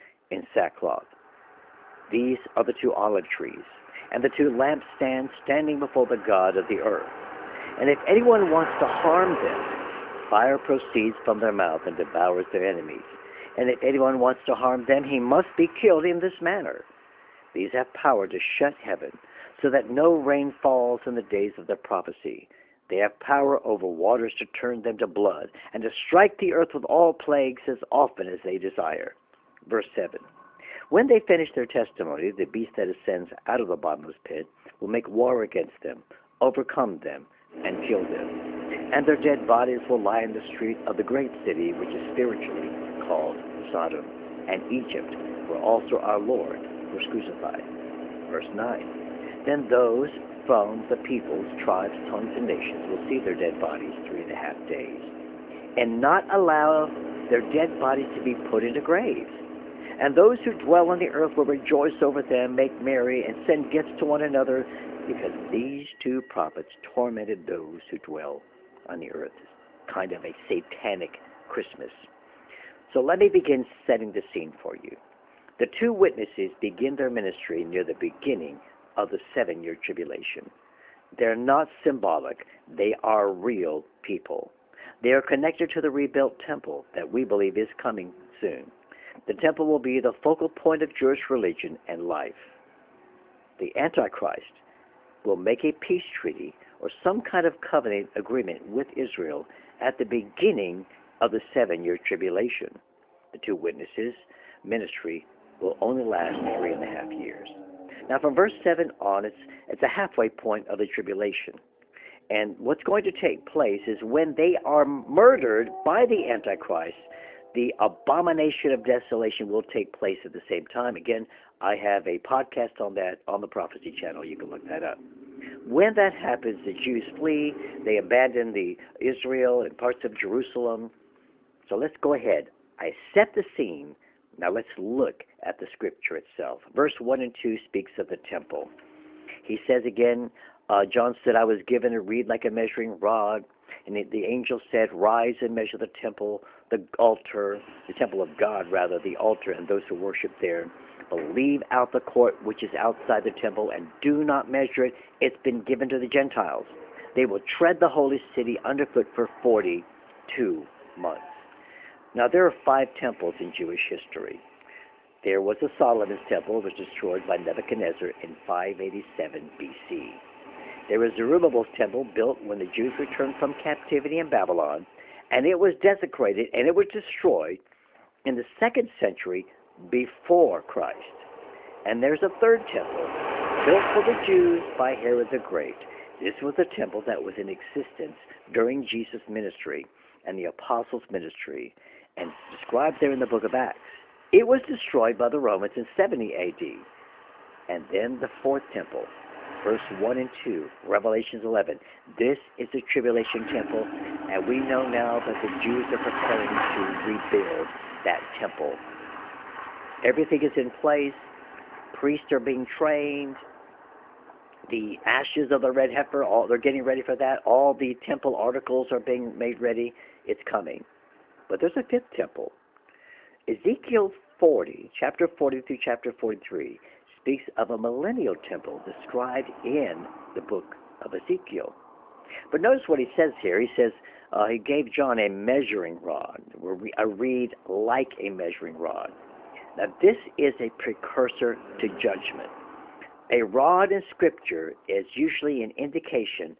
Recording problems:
phone-call audio
traffic noise; noticeable; throughout; 10 dB below the speech

